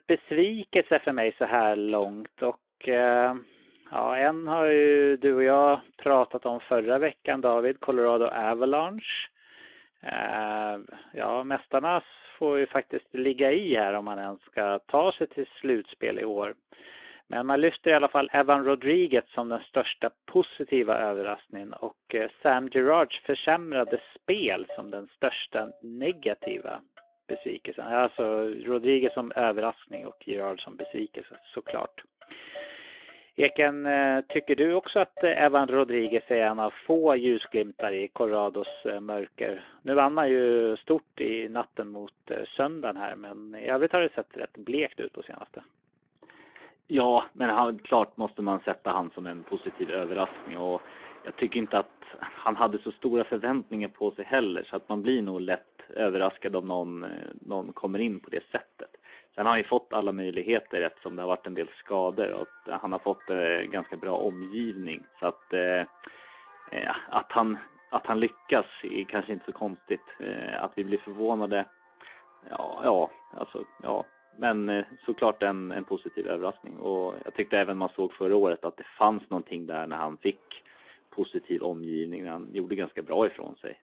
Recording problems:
phone-call audio
traffic noise; faint; throughout; 25 dB below the speech

